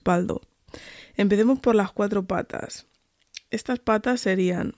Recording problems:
high frequencies cut off; noticeable; nothing above 8 kHz

